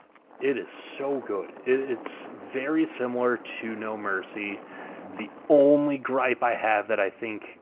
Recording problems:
phone-call audio
traffic noise; noticeable; throughout; 20 dB below the speech

